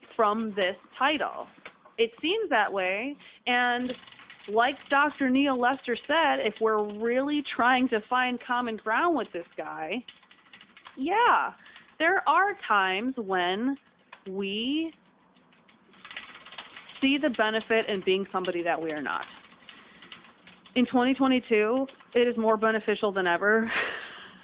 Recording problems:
phone-call audio; nothing above 3.5 kHz
traffic noise; faint; throughout; 25 dB below the speech

